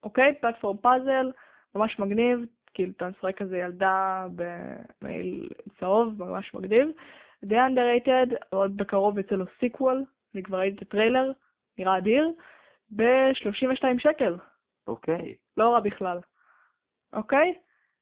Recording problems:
phone-call audio; poor line

